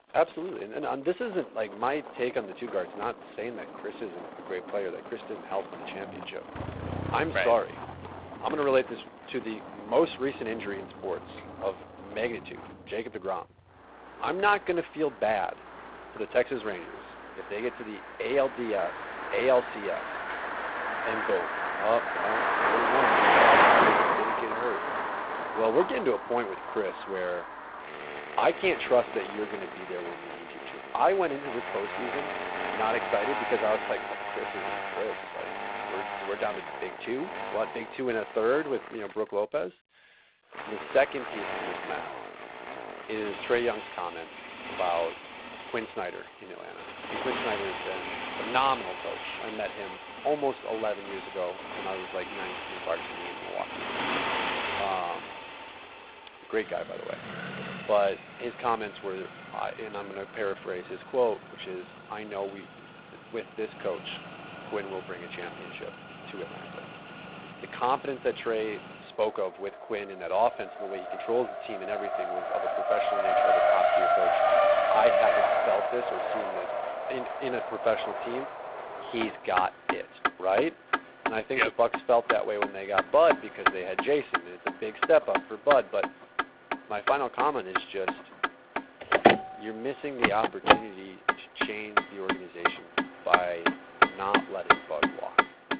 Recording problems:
phone-call audio; poor line; nothing above 4 kHz
traffic noise; very loud; throughout; 1 dB above the speech

